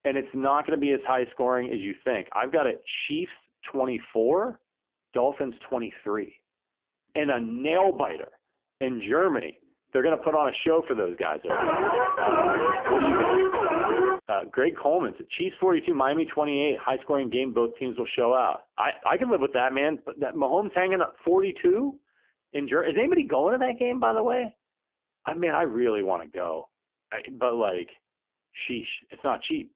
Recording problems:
phone-call audio; poor line; nothing above 3.5 kHz
alarm; loud; from 12 to 14 s; peak 4 dB above the speech

